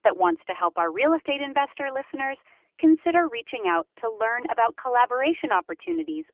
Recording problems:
phone-call audio; nothing above 3 kHz

